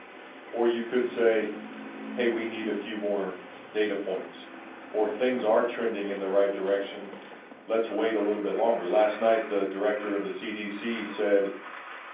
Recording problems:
off-mic speech; far
room echo; slight; dies away in 0.4 s
phone-call audio; nothing above 3.5 kHz
traffic noise; noticeable; throughout; 15 dB below the speech

